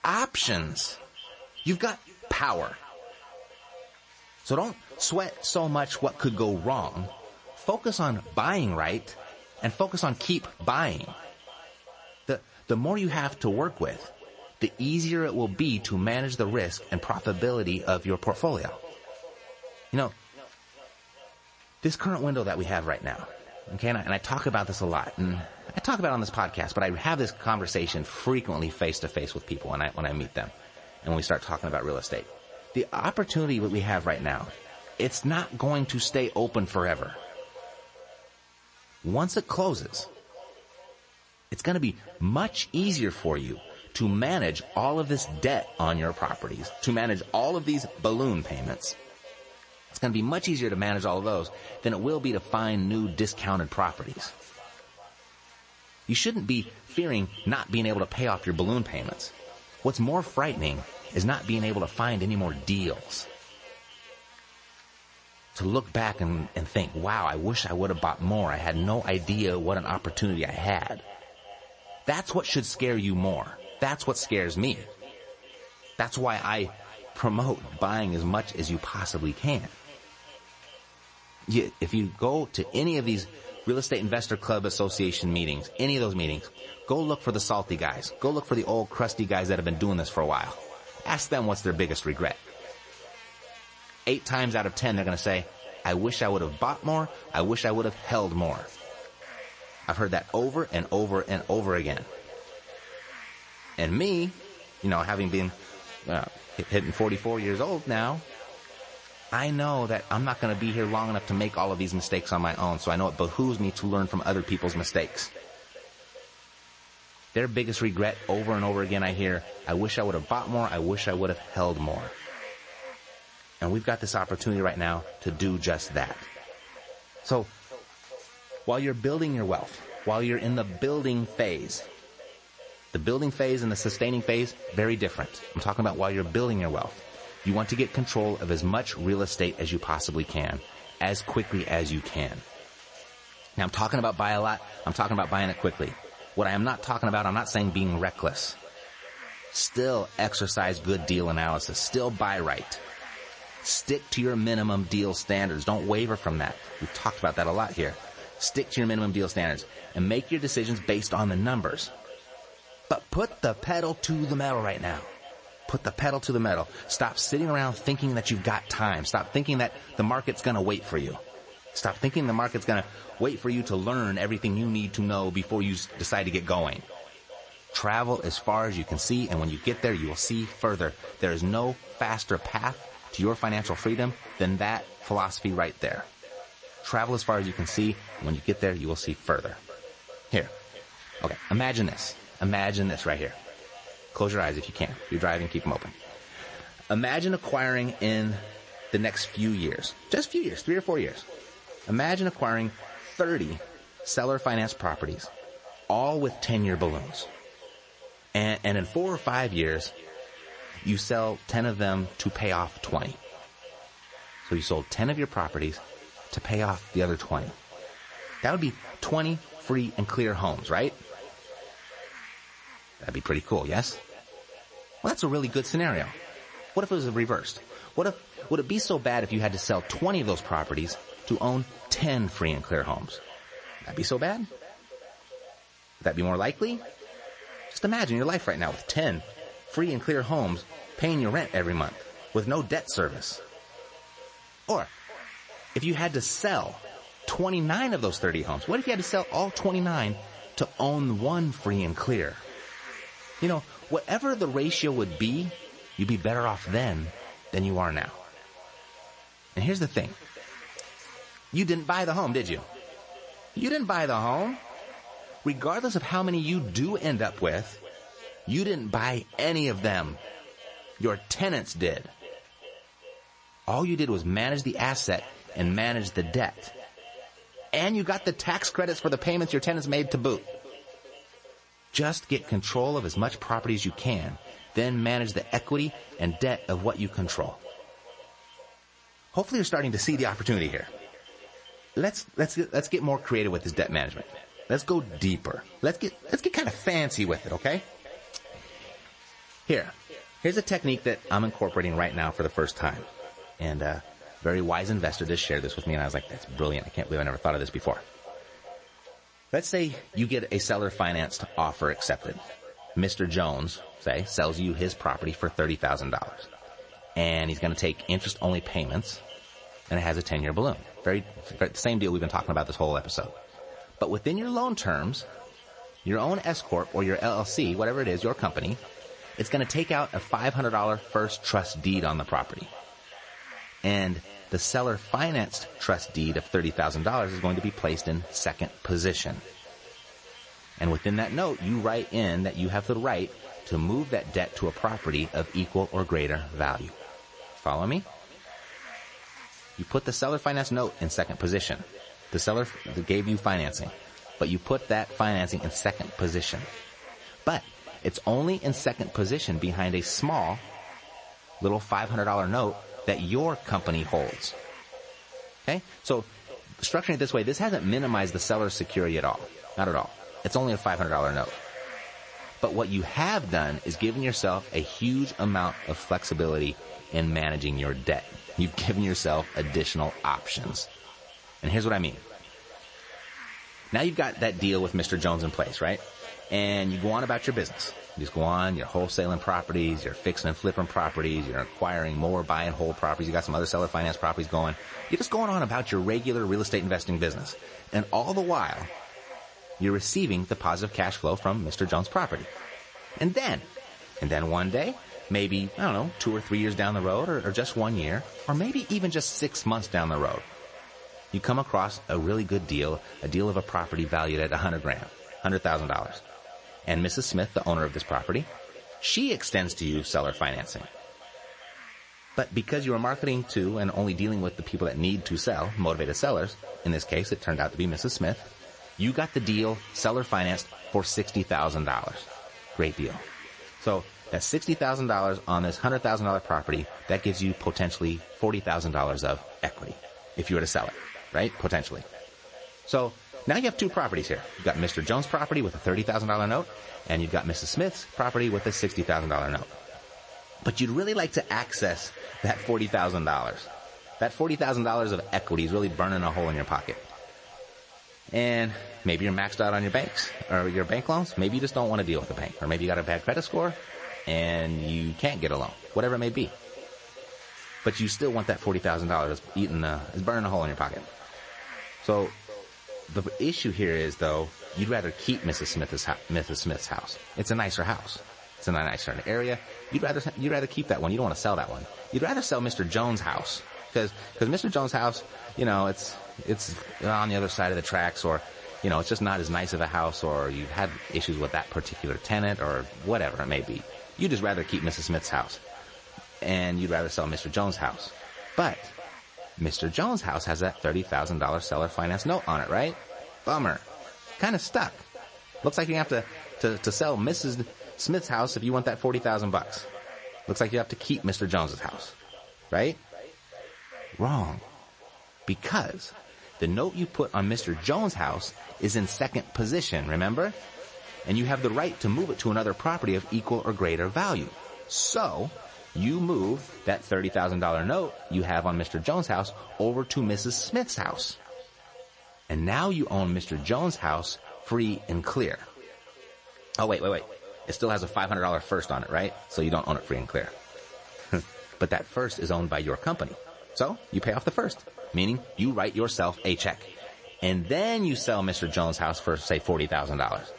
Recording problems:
echo of what is said; faint; throughout; 400 ms later, 20 dB below the speech
garbled, watery; slightly; nothing above 8 kHz
high frequencies cut off; slight
electrical hum; faint; throughout; 60 Hz, 20 dB below the speech
hiss; faint; from 1:39 to 4:28 and from 5:26 to 8:43; 20 dB below the speech

